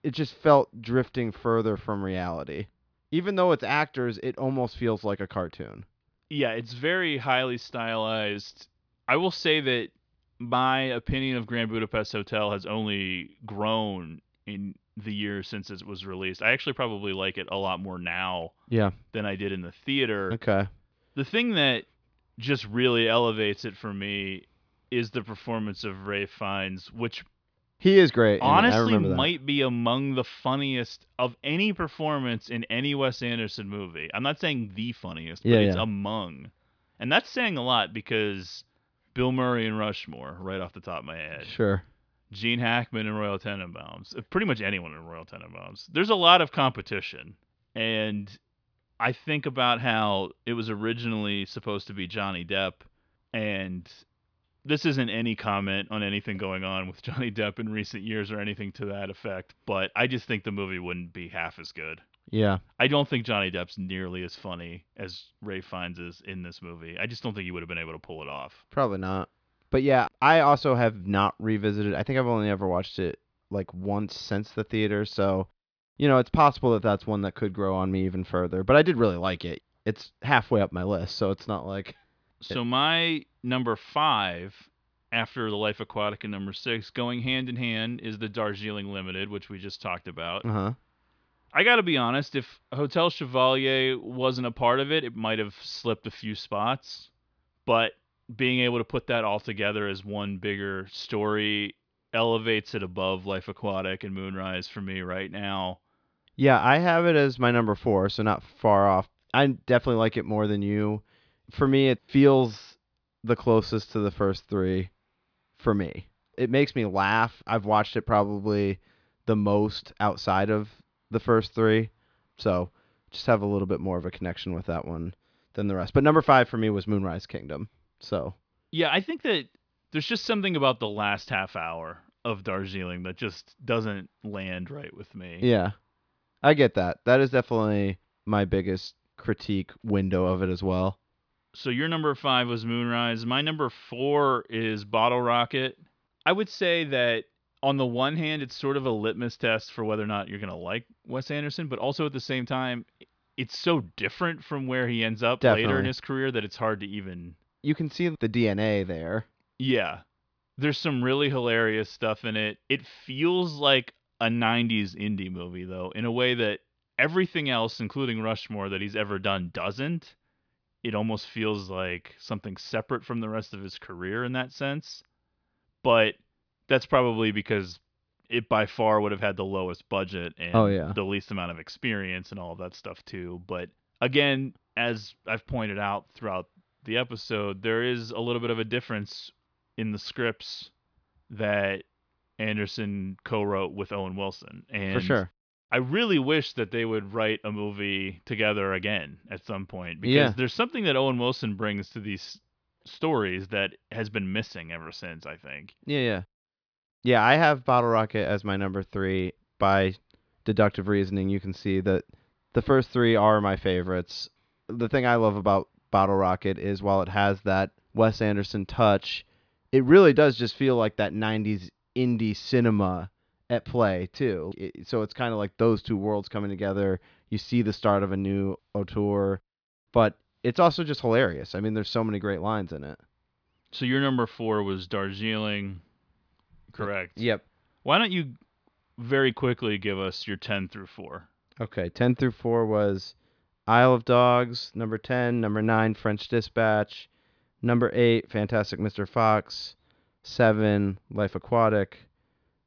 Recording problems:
high frequencies cut off; noticeable; nothing above 5.5 kHz

